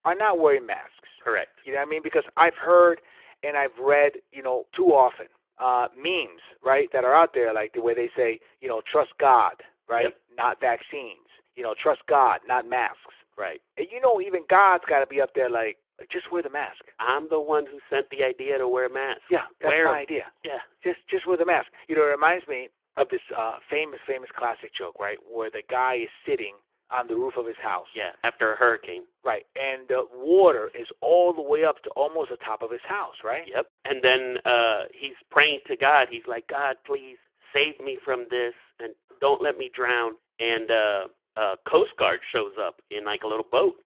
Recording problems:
phone-call audio

